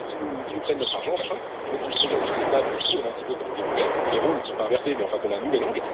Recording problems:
wrong speed, natural pitch; too fast; 1.5 times normal speed
thin; somewhat; fading below 350 Hz
phone-call audio; nothing above 3.5 kHz
animal sounds; very loud; throughout; 2 dB above the speech
wind noise on the microphone; heavy; as loud as the speech

